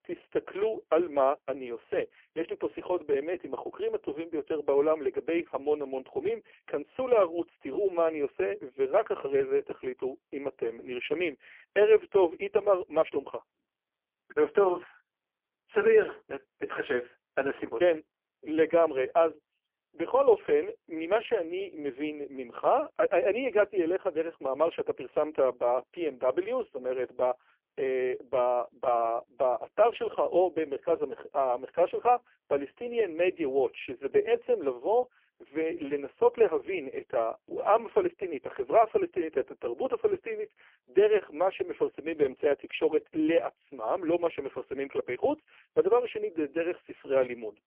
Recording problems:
phone-call audio; poor line; nothing above 3 kHz

